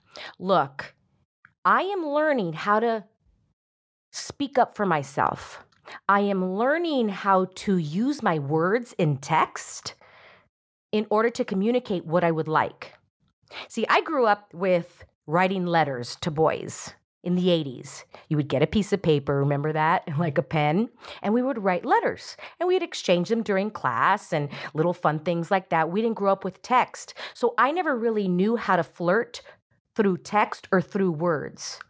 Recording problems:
high frequencies cut off; noticeable; nothing above 8 kHz

